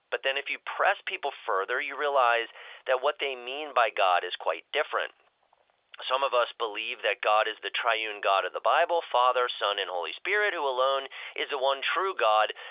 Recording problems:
thin; very; fading below 550 Hz
phone-call audio

